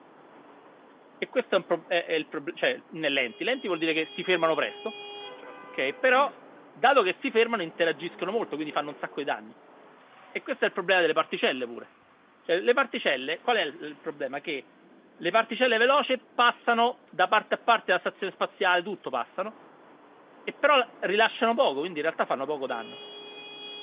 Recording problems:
phone-call audio
traffic noise; faint; throughout; 20 dB below the speech

